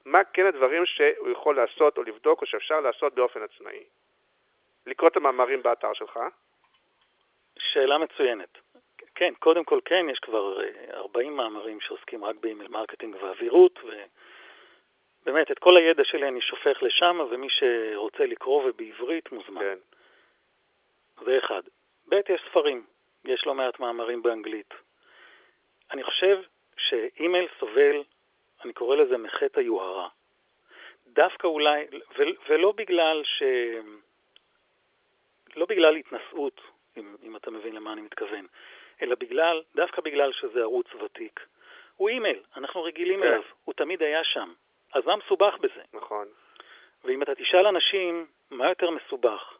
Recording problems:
phone-call audio; nothing above 3.5 kHz

